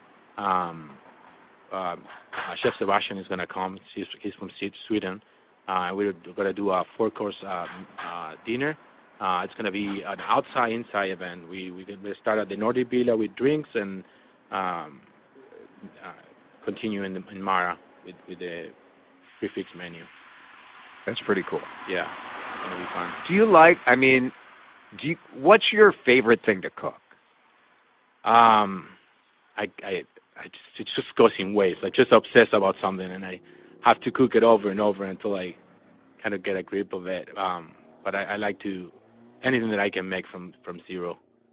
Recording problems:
phone-call audio
traffic noise; noticeable; throughout; 20 dB below the speech

